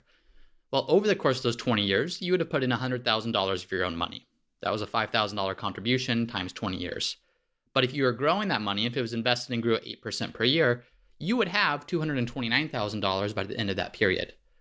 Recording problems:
high frequencies cut off; noticeable; nothing above 8 kHz

